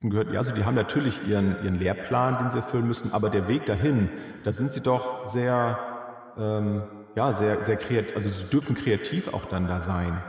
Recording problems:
echo of what is said; strong; throughout; 100 ms later, 9 dB below the speech
high frequencies cut off; severe; nothing above 4 kHz

